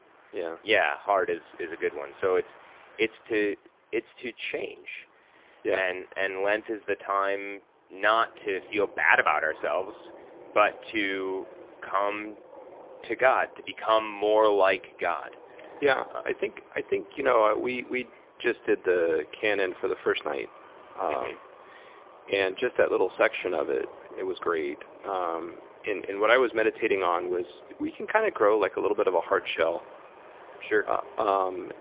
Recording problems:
phone-call audio; poor line; nothing above 3.5 kHz
train or aircraft noise; faint; throughout; 20 dB below the speech

